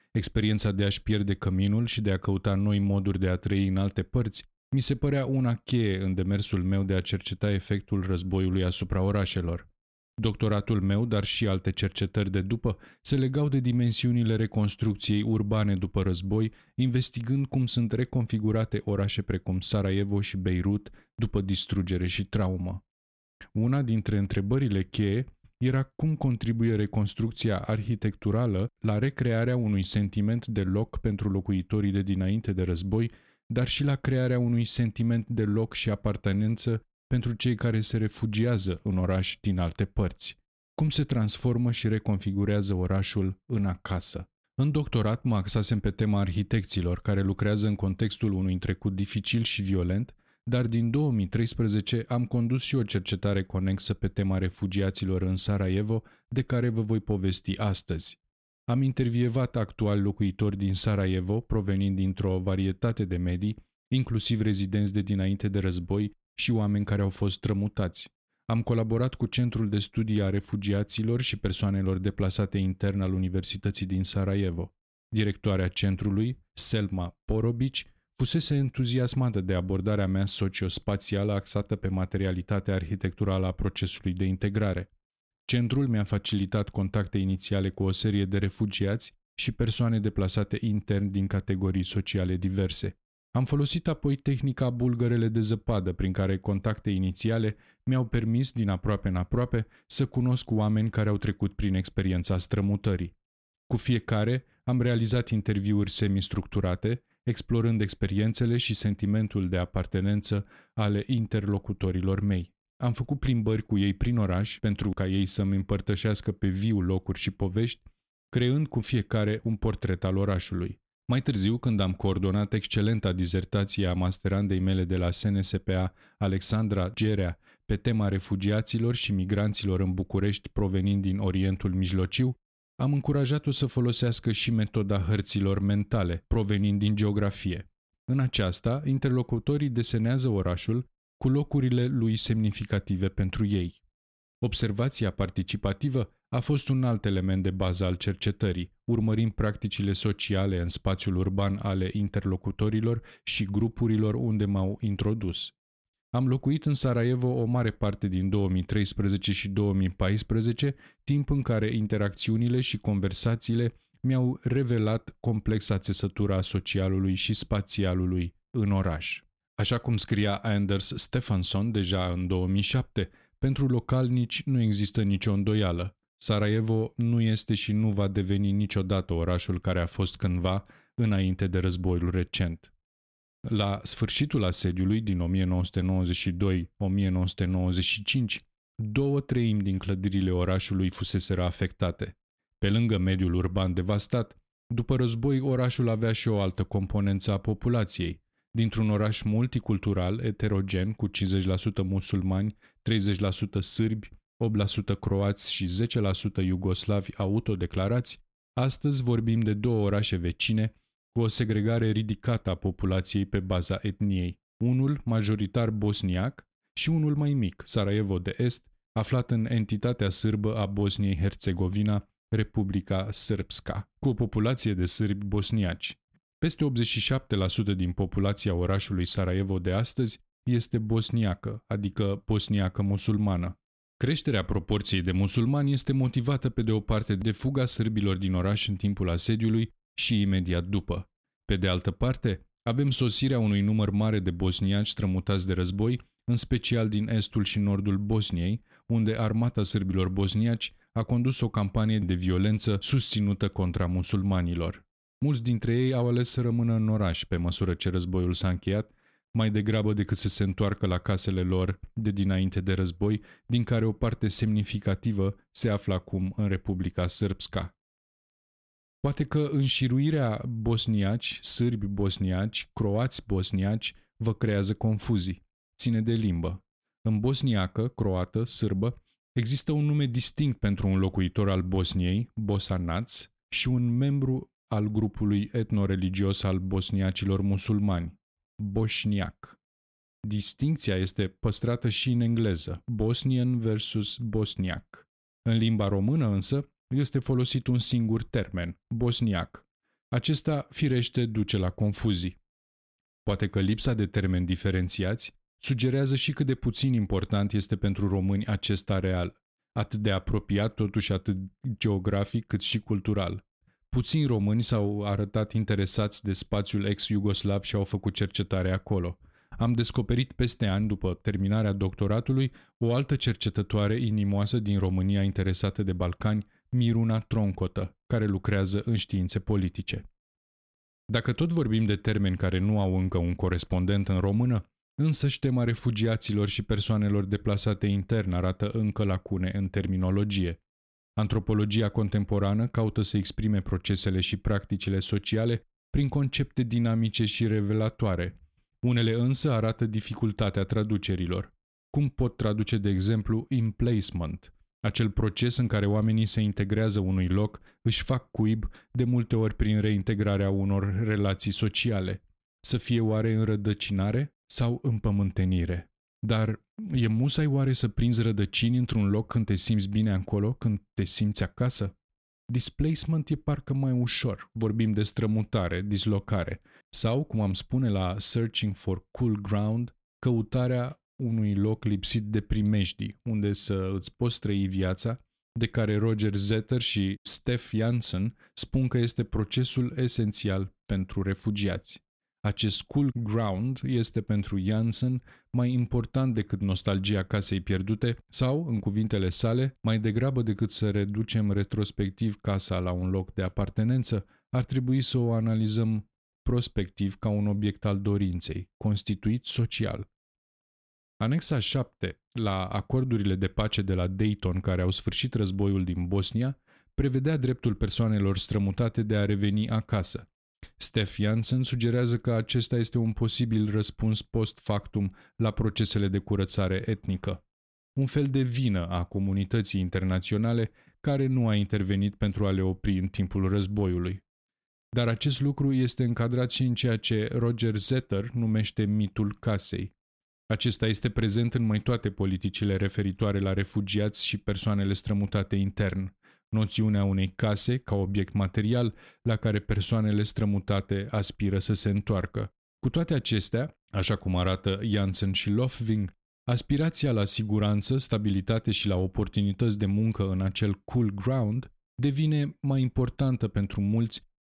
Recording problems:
high frequencies cut off; severe; nothing above 4 kHz

